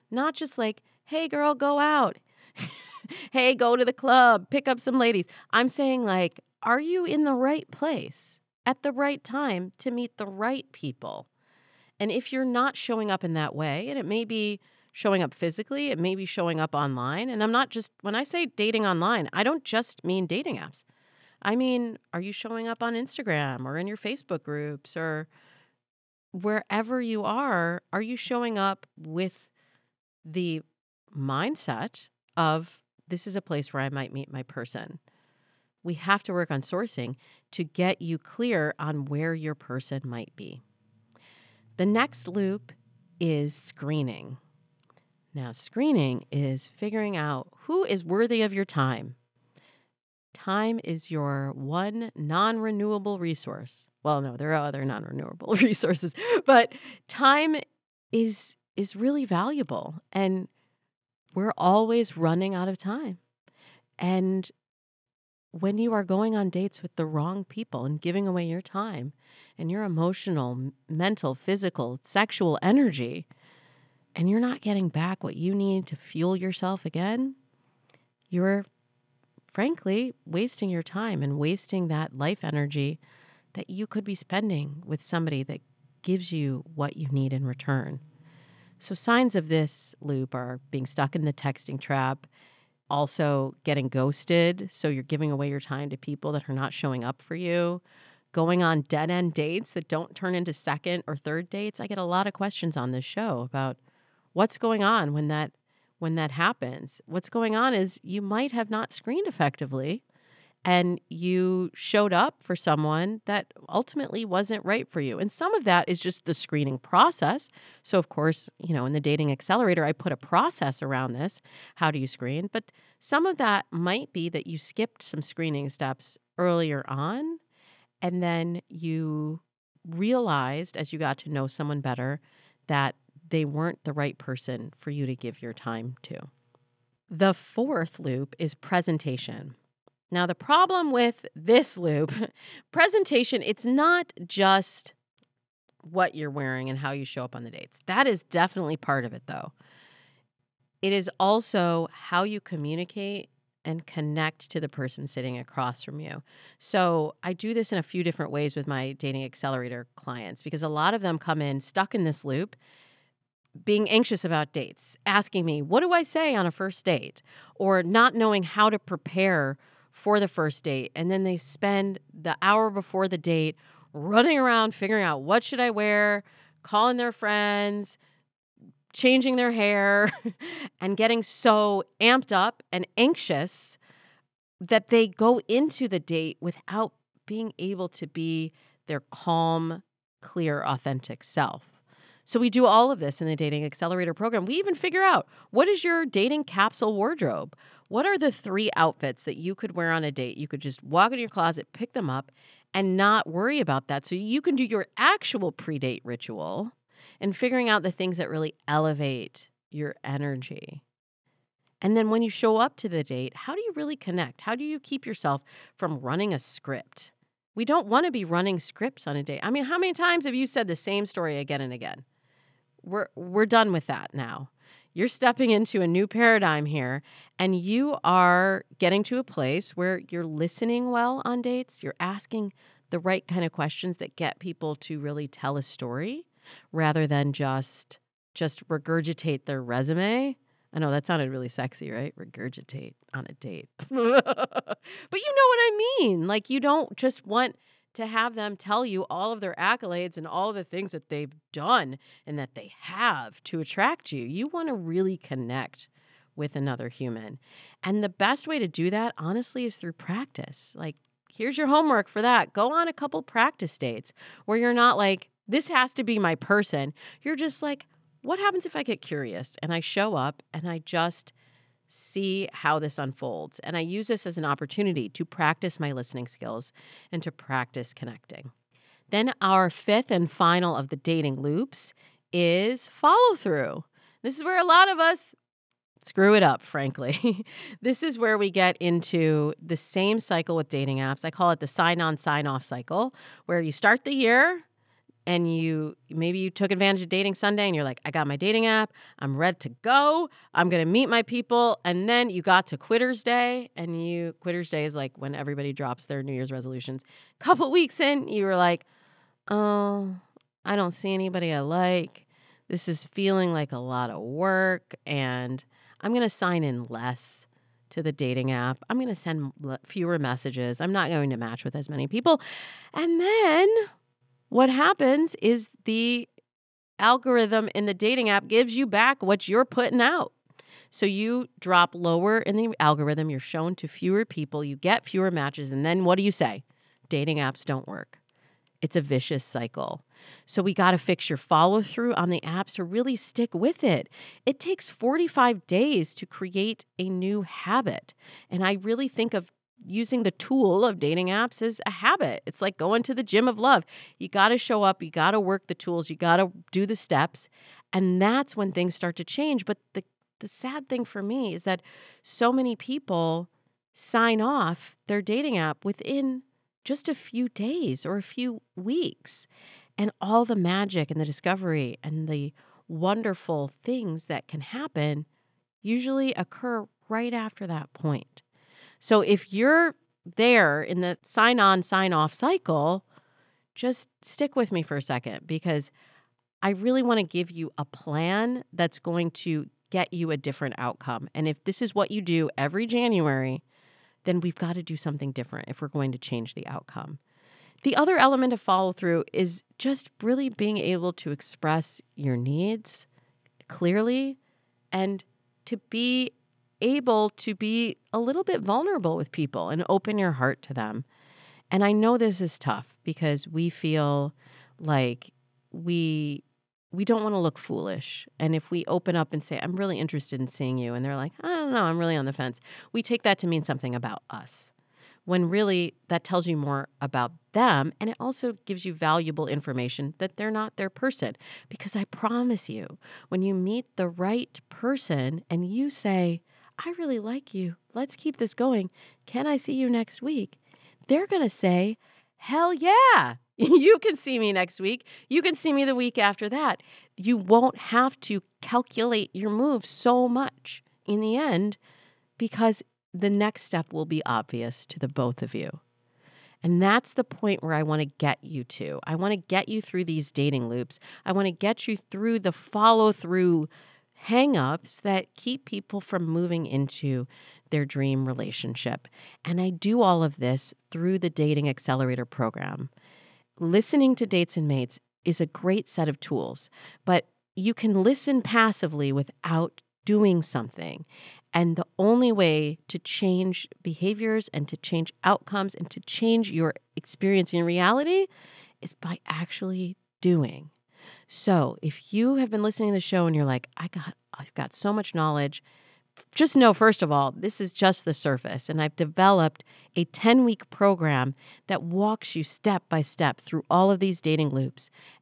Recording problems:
high frequencies cut off; severe; nothing above 4 kHz

